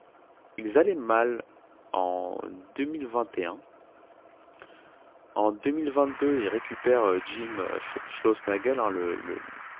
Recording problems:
phone-call audio; poor line; nothing above 3.5 kHz
traffic noise; noticeable; throughout; 10 dB below the speech

